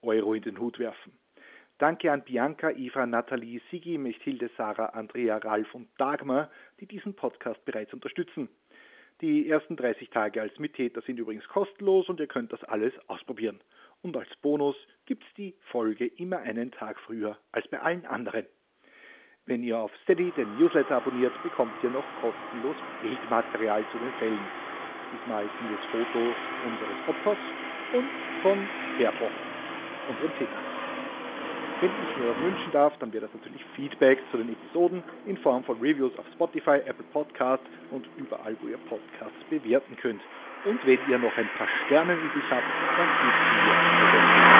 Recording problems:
phone-call audio; nothing above 3.5 kHz
traffic noise; very loud; from 20 s on; 1 dB above the speech

